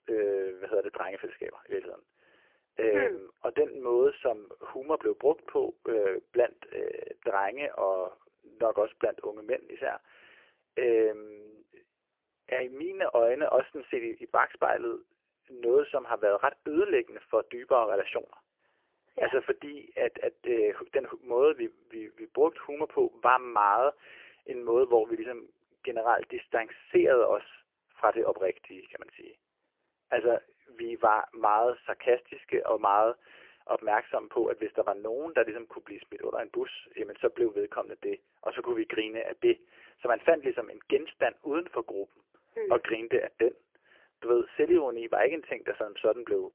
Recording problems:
phone-call audio; poor line; nothing above 3 kHz

